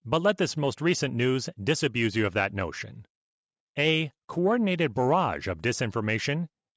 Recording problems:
high frequencies cut off; noticeable; nothing above 8 kHz

